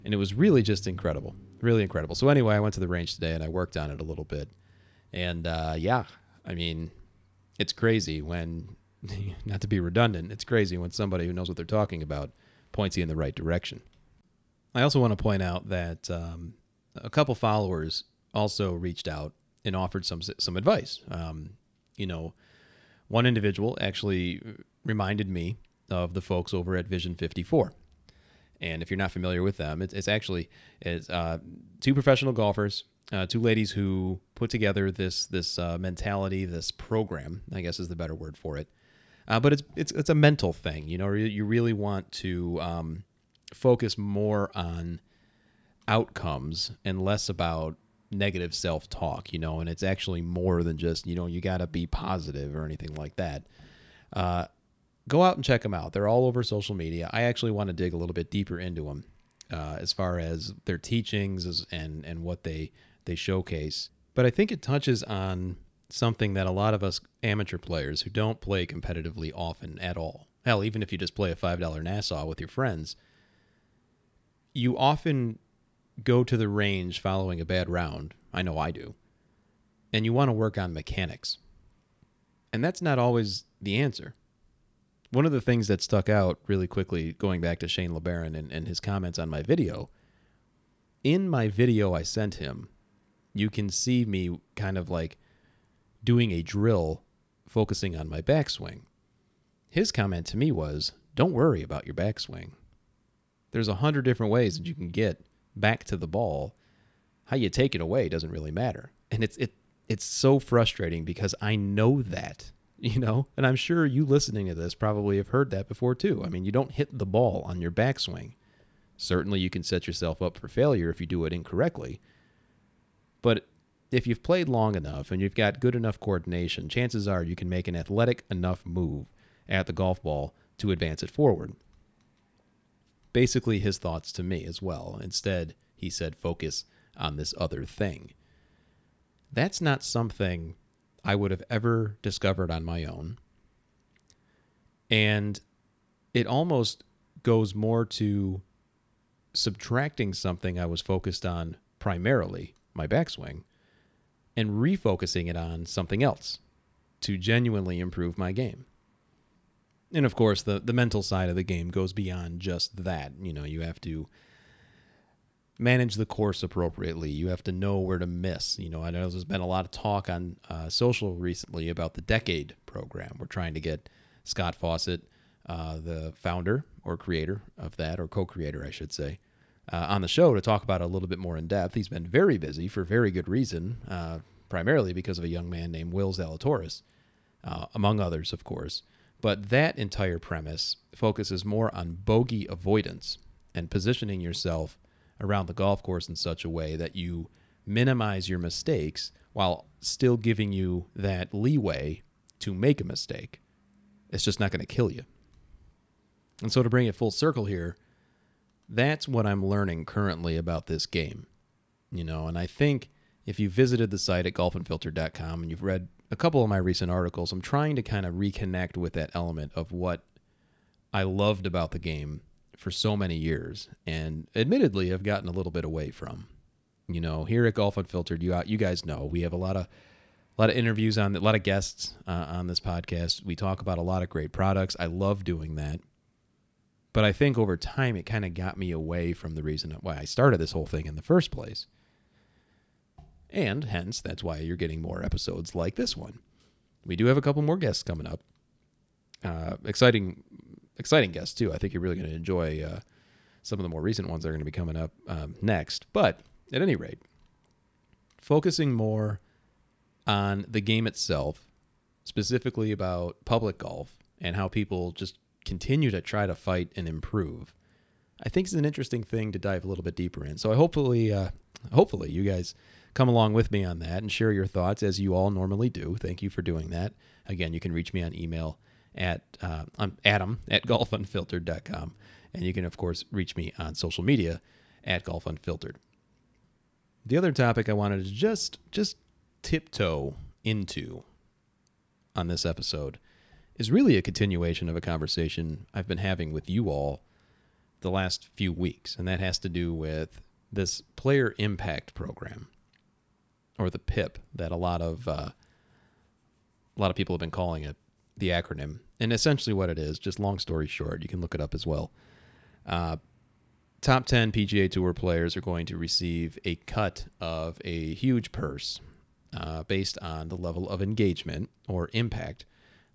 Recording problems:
high frequencies cut off; noticeable; nothing above 8 kHz

